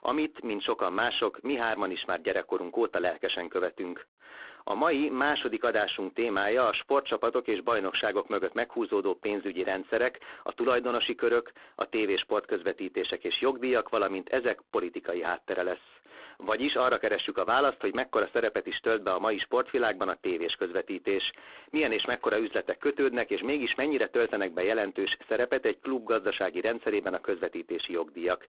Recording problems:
phone-call audio; poor line

